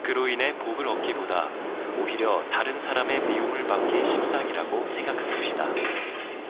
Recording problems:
phone-call audio; nothing above 3.5 kHz
wind noise on the microphone; heavy; 3 dB below the speech
traffic noise; loud; throughout; 7 dB below the speech

